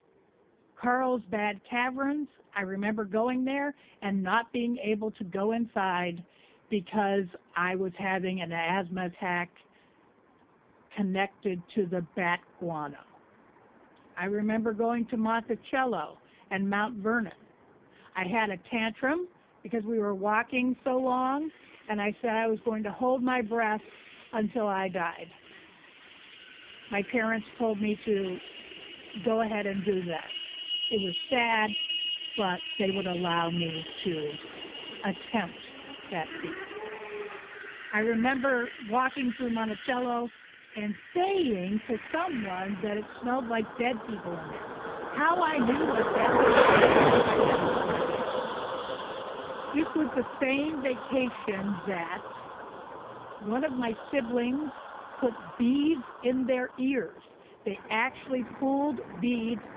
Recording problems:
phone-call audio; poor line
traffic noise; loud; throughout; 2 dB below the speech

